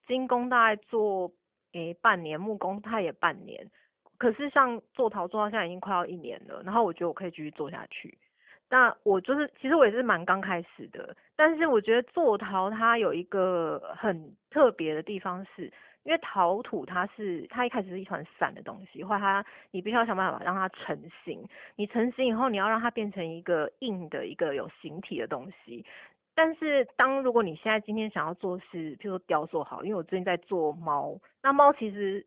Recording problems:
phone-call audio; nothing above 3.5 kHz

